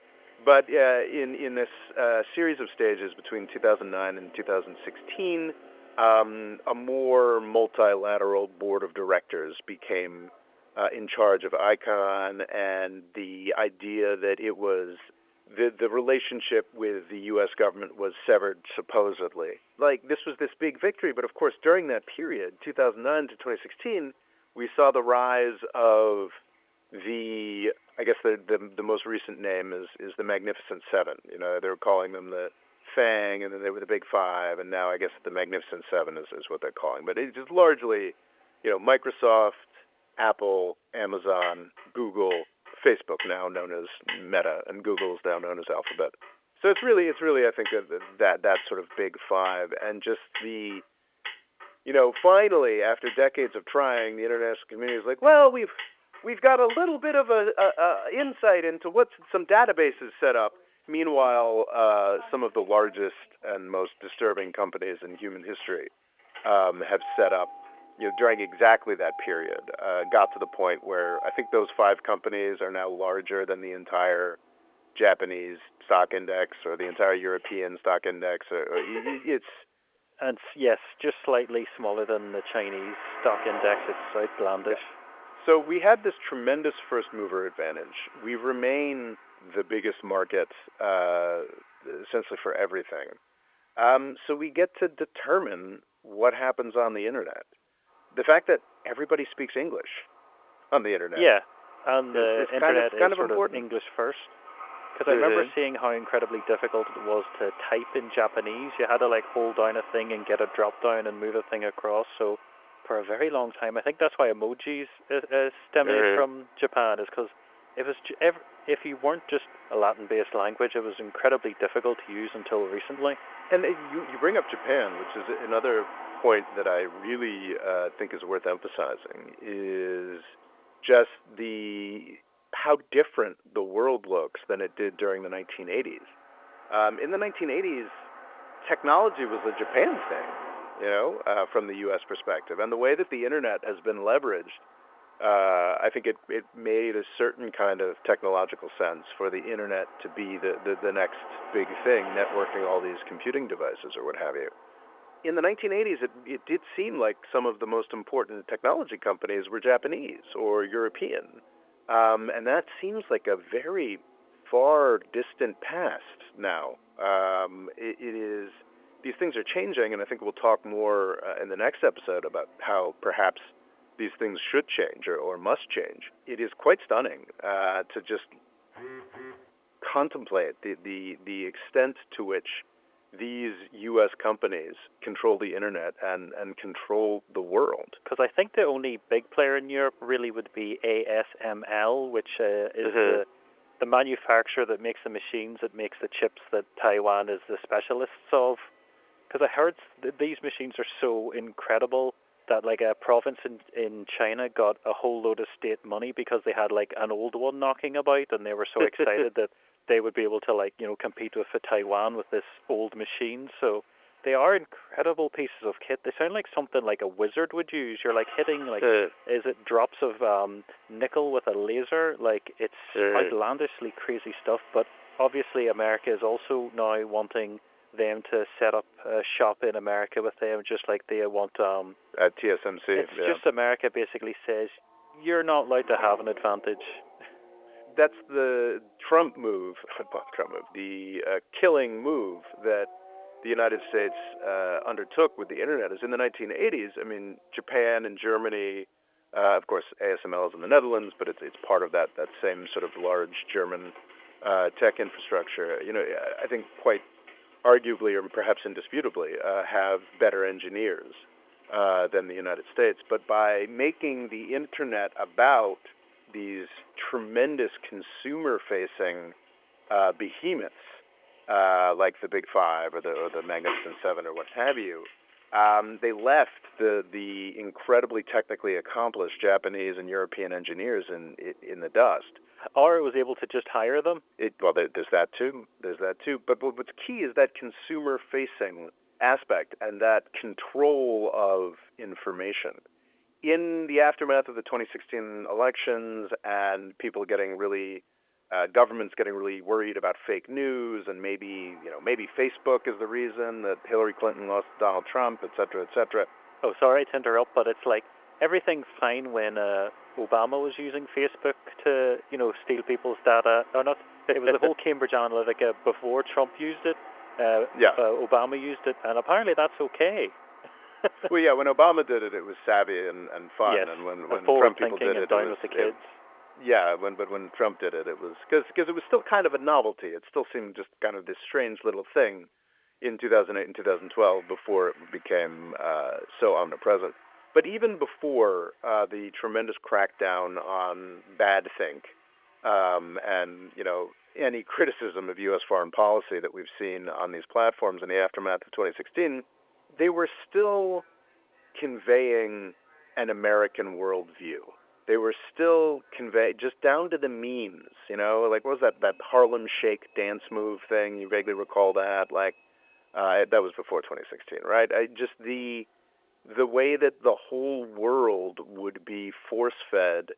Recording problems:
phone-call audio
traffic noise; noticeable; throughout; 20 dB below the speech
phone ringing; faint; at 2:59; peak 15 dB below the speech

